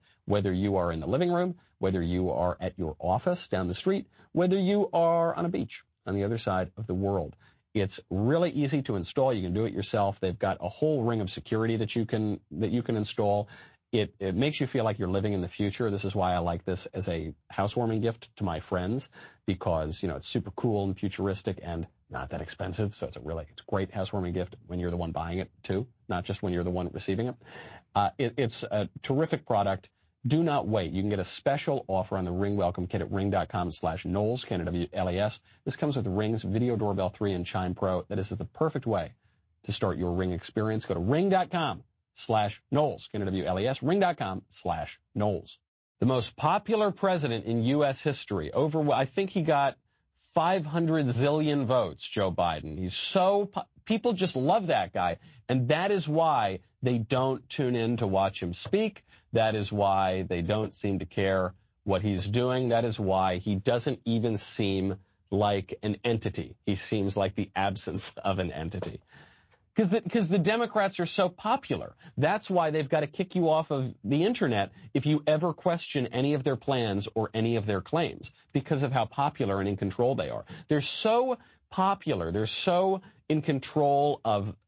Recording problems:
high frequencies cut off; severe; nothing above 4 kHz
garbled, watery; slightly

